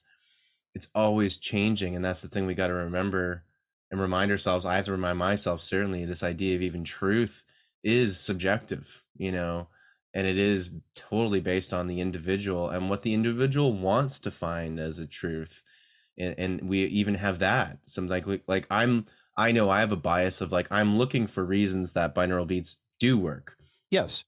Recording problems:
high frequencies cut off; severe; nothing above 4 kHz

